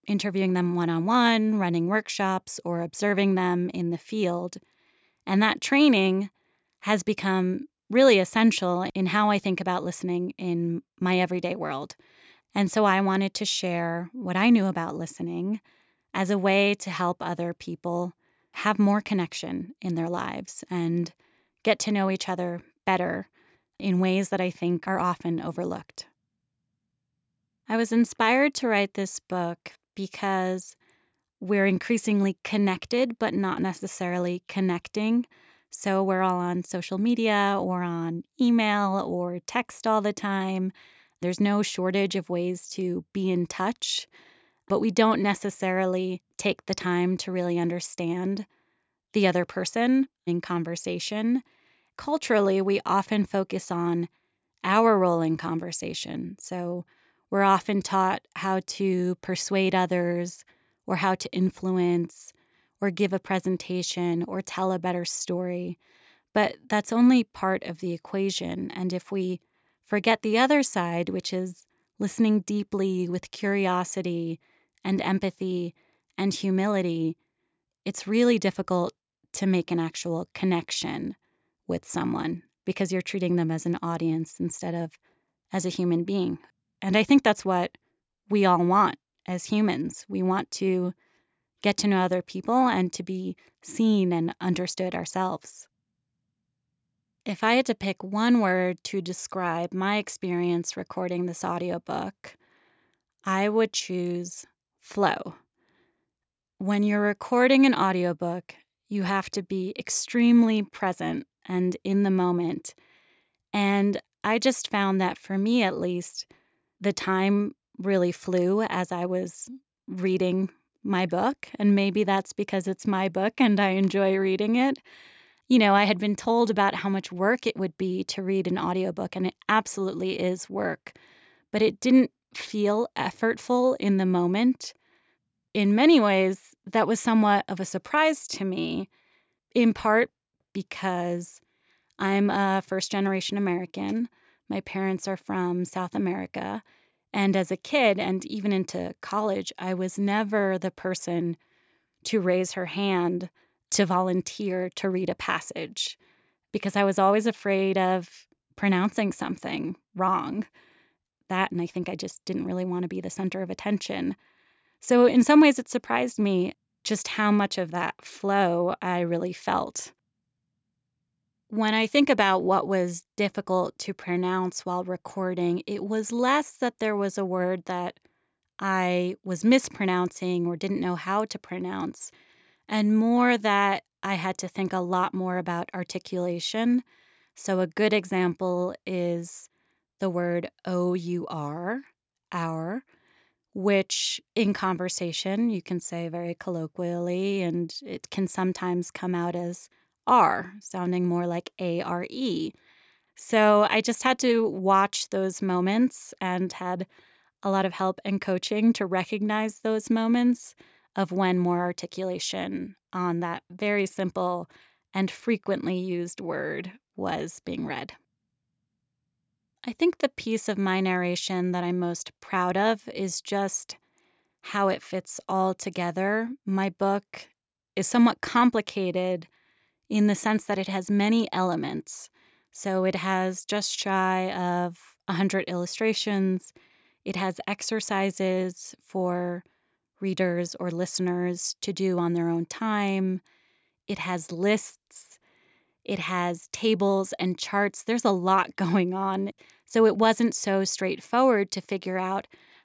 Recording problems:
high frequencies cut off; noticeable; nothing above 8 kHz

